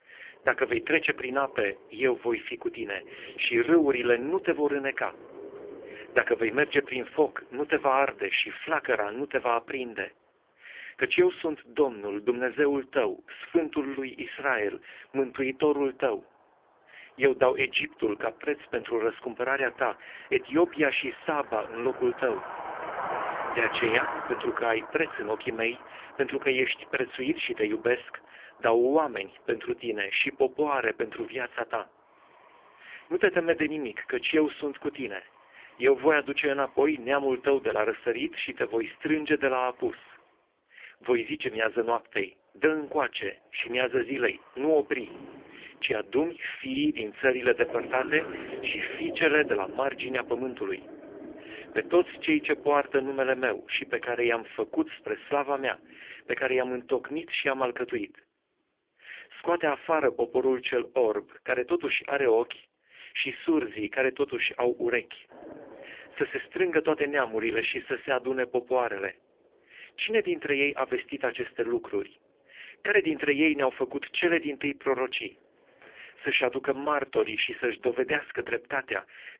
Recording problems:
phone-call audio; poor line; nothing above 3 kHz
traffic noise; noticeable; throughout; 15 dB below the speech

